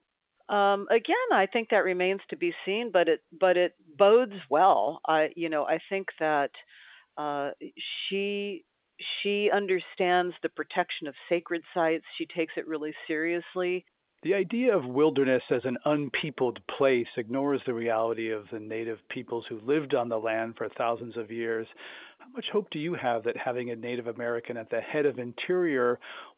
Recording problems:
phone-call audio

